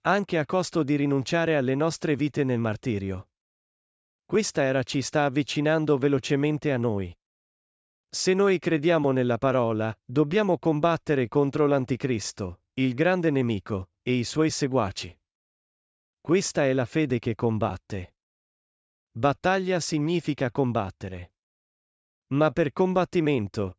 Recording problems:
high frequencies cut off; noticeable; nothing above 8 kHz

